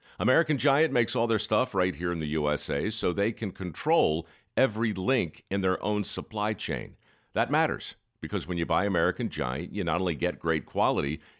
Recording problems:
high frequencies cut off; severe; nothing above 4 kHz

